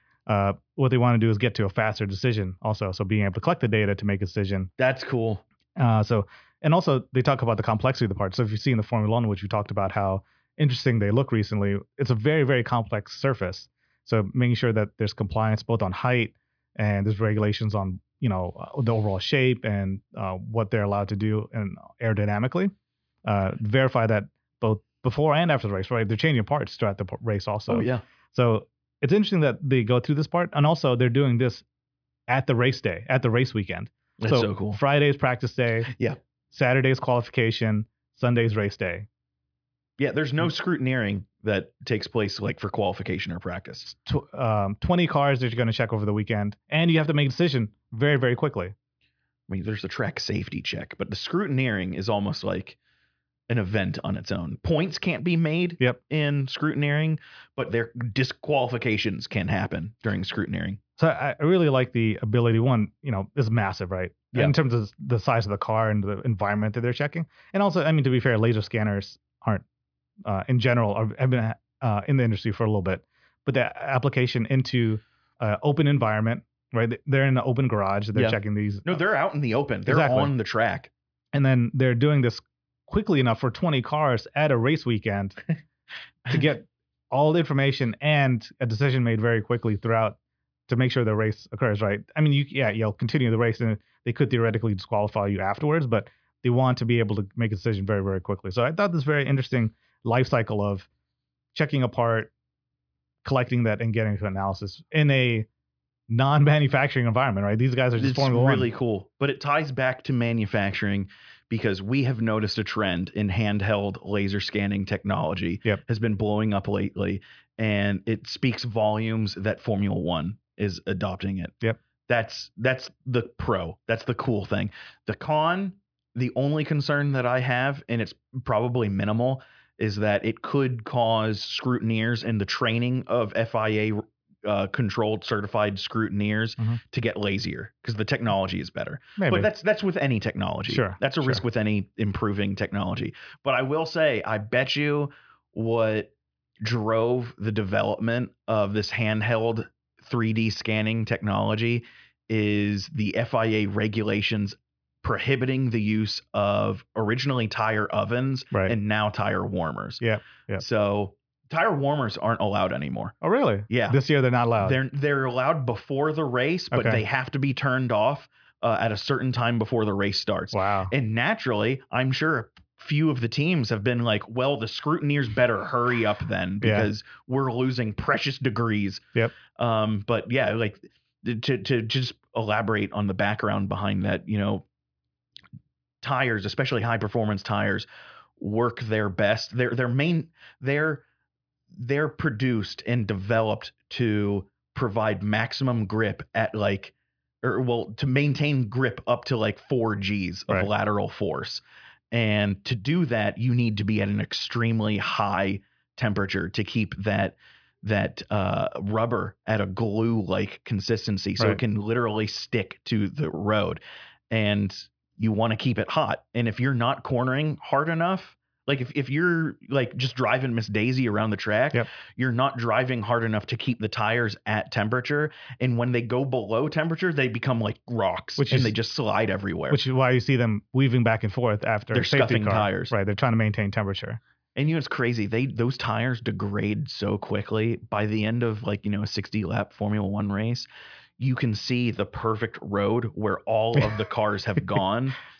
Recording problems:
high frequencies cut off; noticeable; nothing above 5.5 kHz

